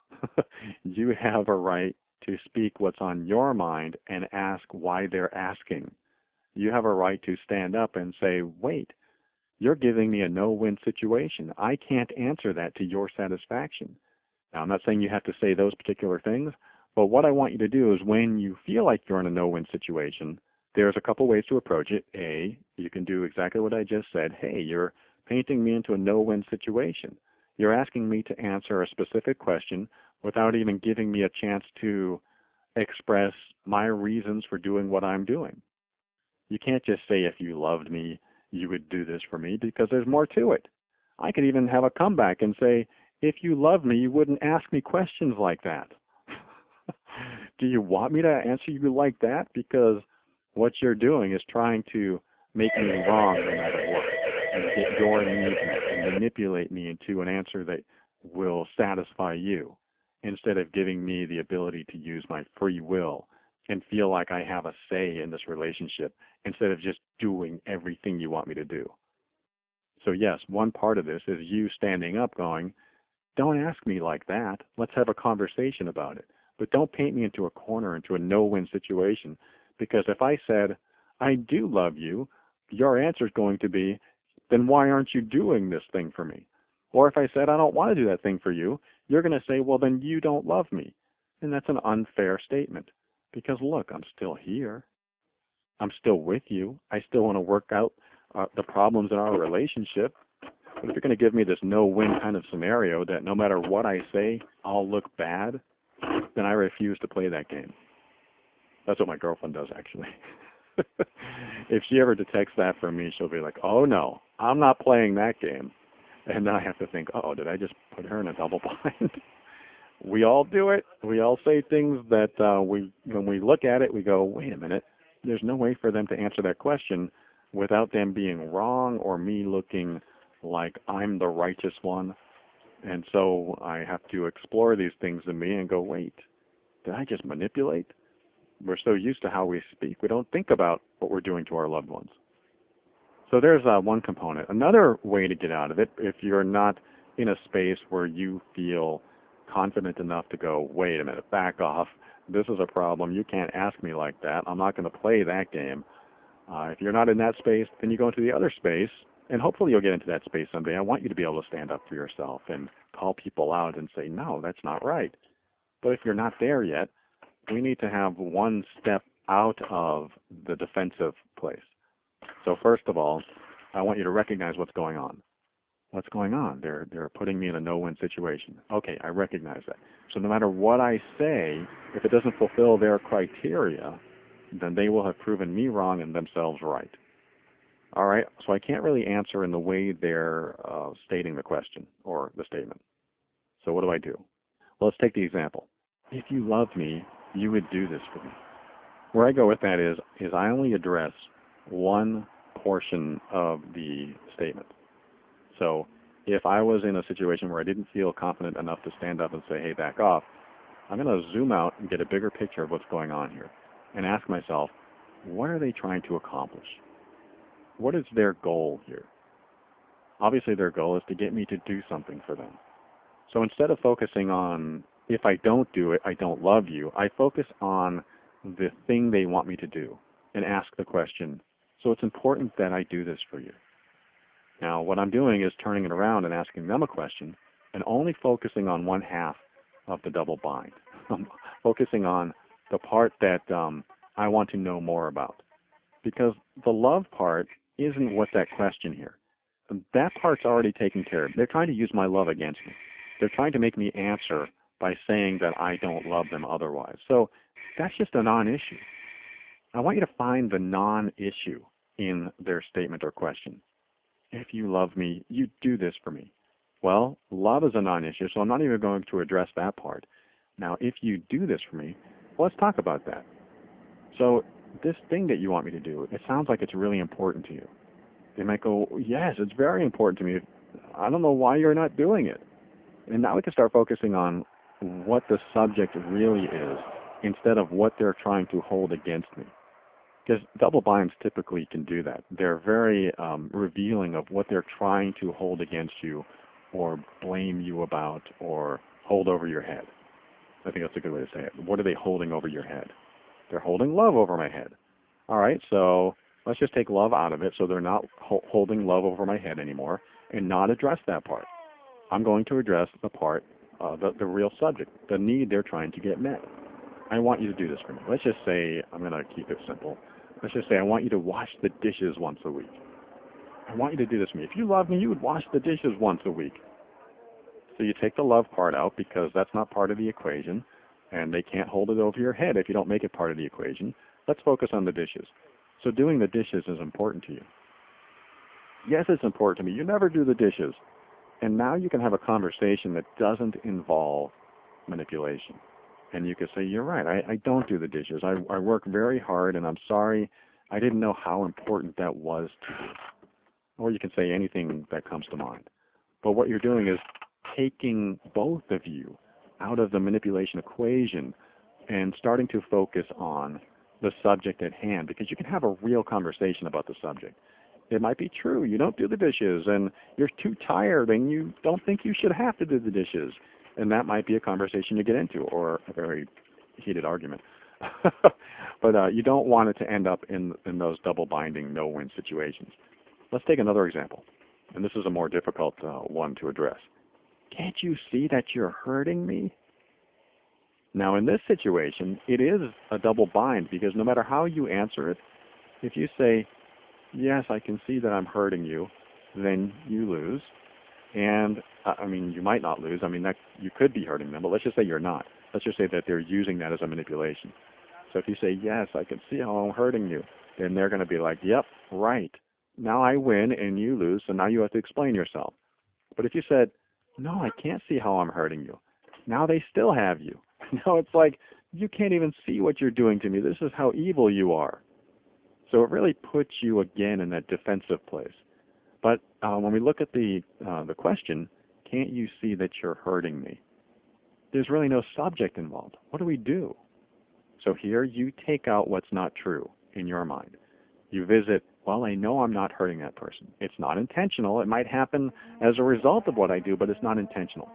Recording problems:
phone-call audio; poor line; nothing above 3.5 kHz
traffic noise; faint; from 1:37 on; 25 dB below the speech
siren; noticeable; from 53 to 56 s; peak level with the speech

